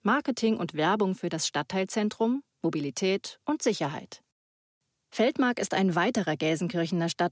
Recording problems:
high frequencies cut off; noticeable; nothing above 8 kHz

